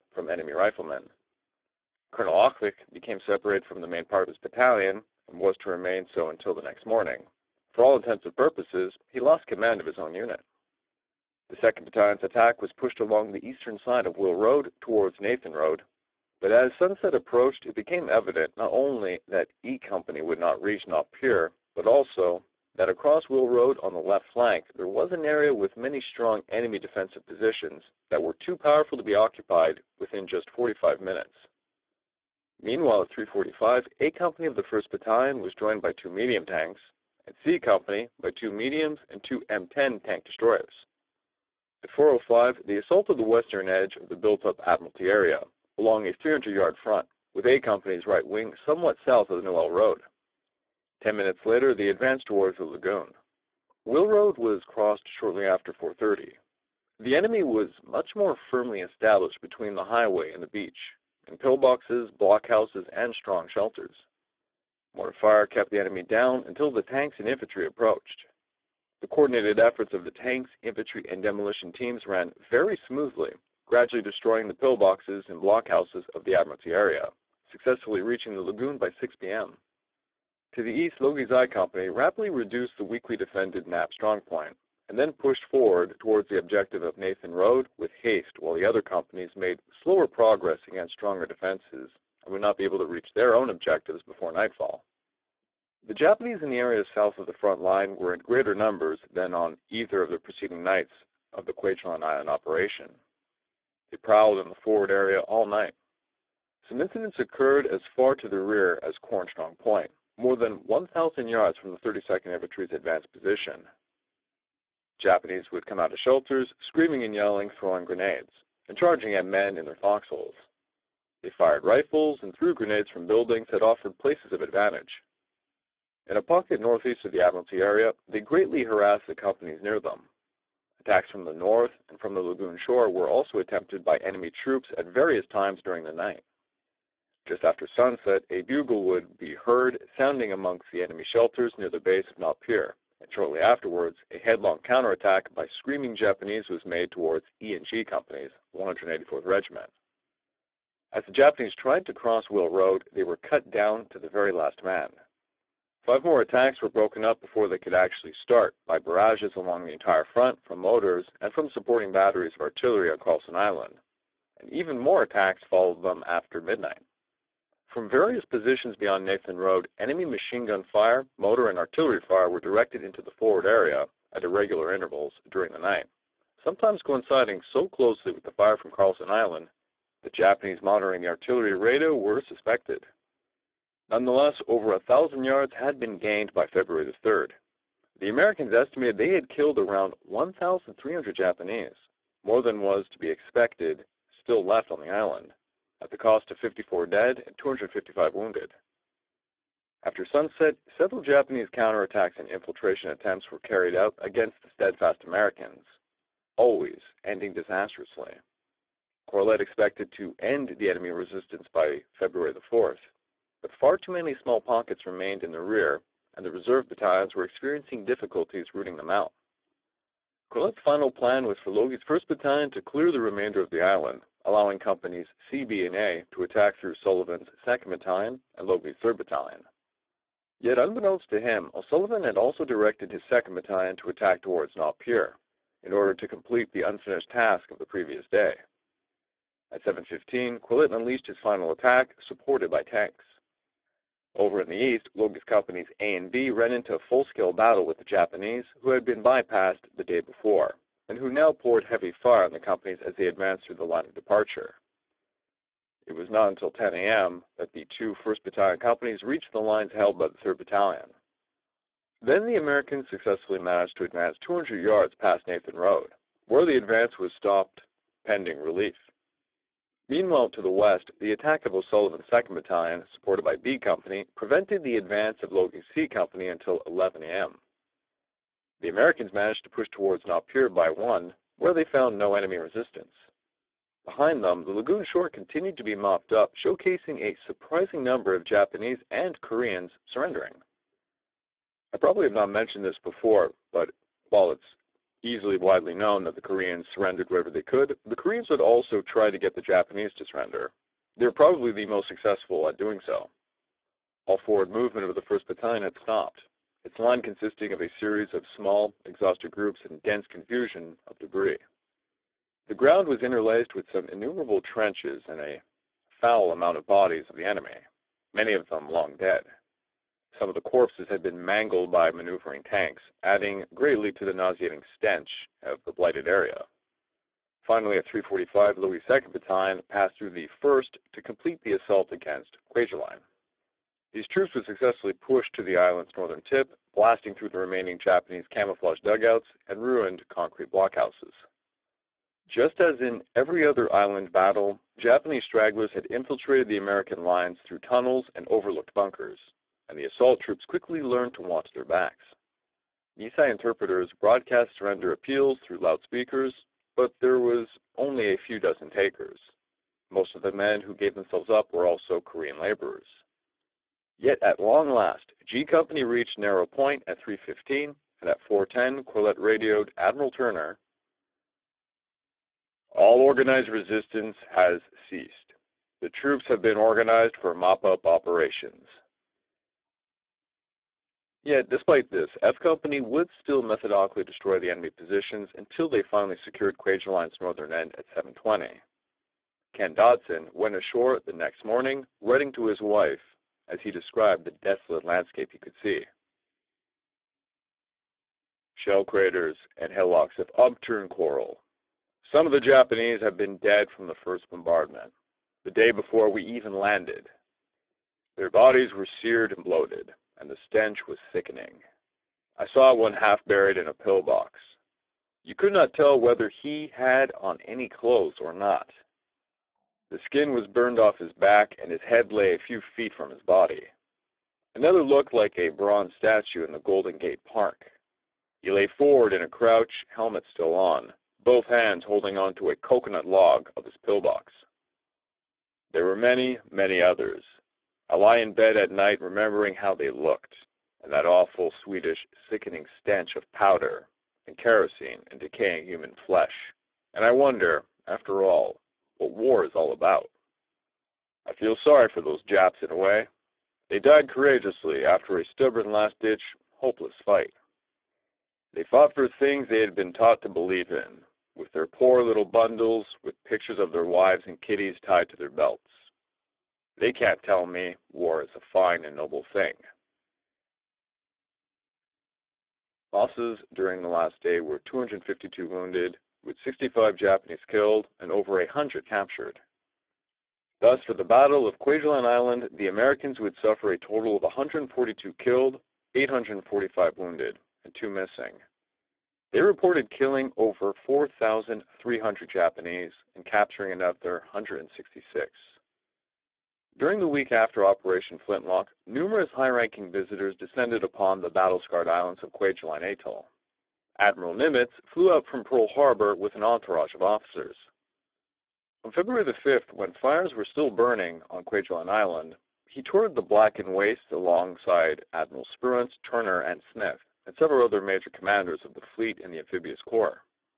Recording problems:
phone-call audio; poor line

